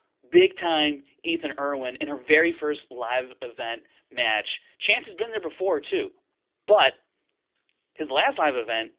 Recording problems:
thin; somewhat; fading below 300 Hz
phone-call audio; nothing above 3.5 kHz

